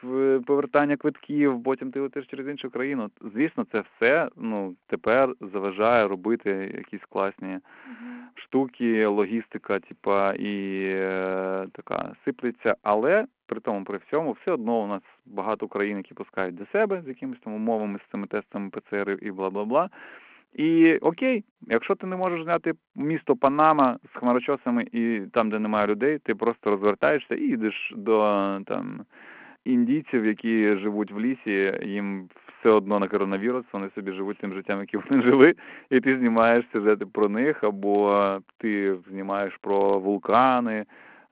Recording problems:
phone-call audio; nothing above 4 kHz

